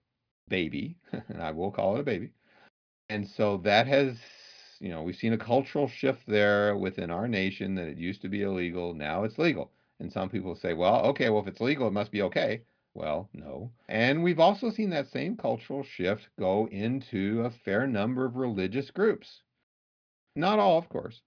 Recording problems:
high frequencies cut off; noticeable; nothing above 5.5 kHz

